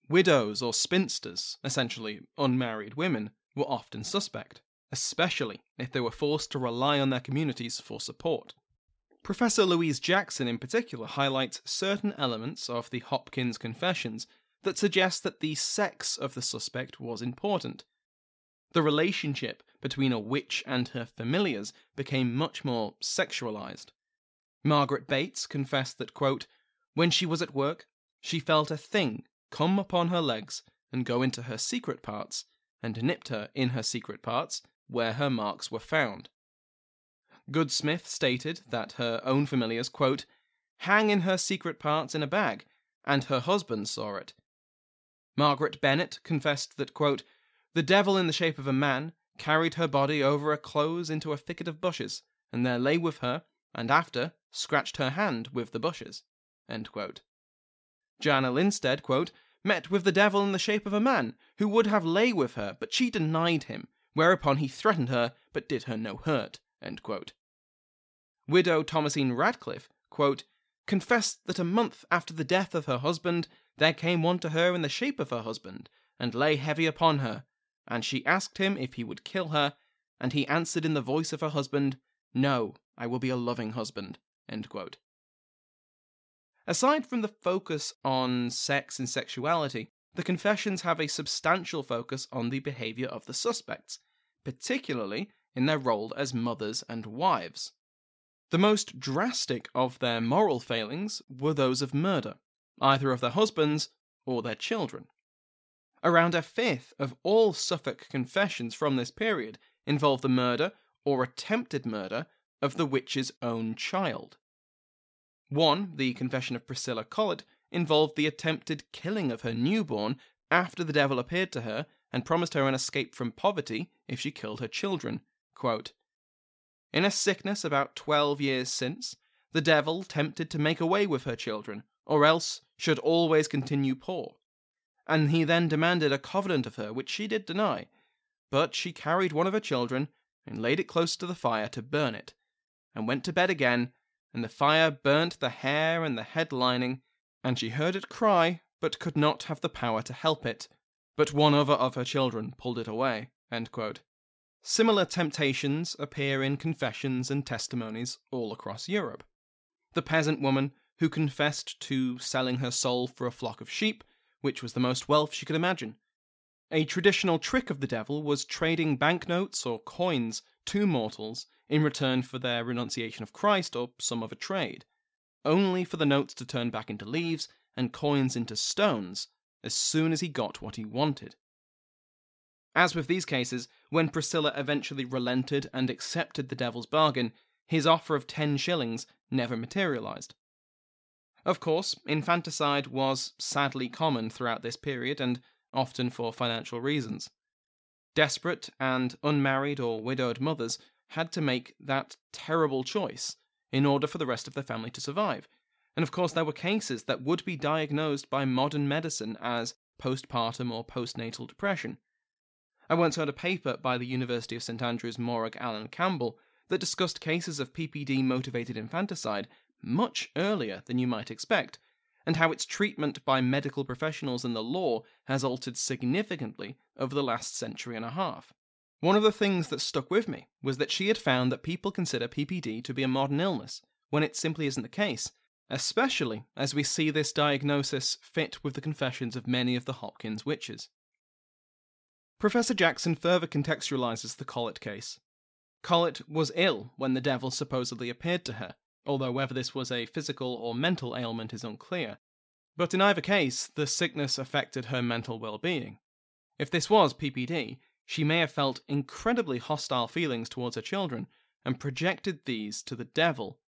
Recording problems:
high frequencies cut off; noticeable; nothing above 8 kHz

